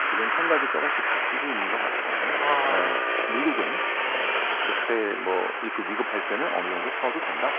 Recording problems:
phone-call audio
traffic noise; very loud; throughout; 5 dB above the speech

